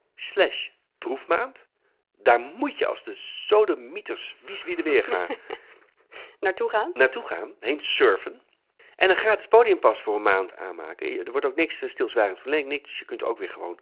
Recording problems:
phone-call audio

